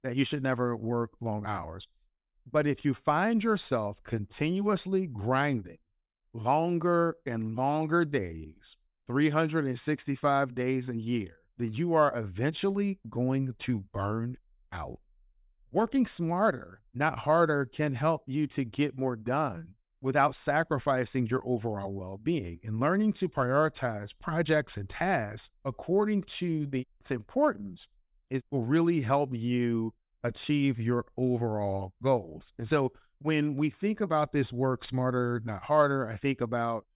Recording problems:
high frequencies cut off; severe; nothing above 4 kHz

